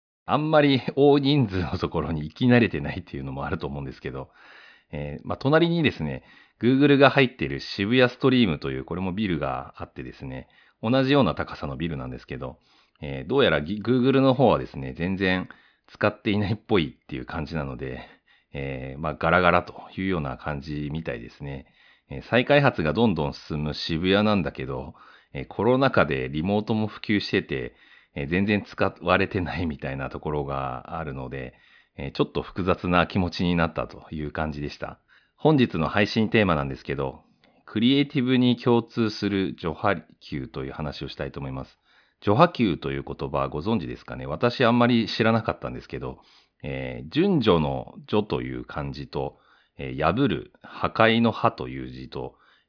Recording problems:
high frequencies cut off; noticeable; nothing above 5.5 kHz

